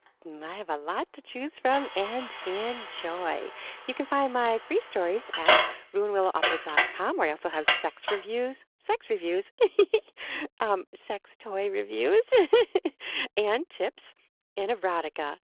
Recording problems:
phone-call audio
traffic noise; very loud; until 8 s; 1 dB above the speech

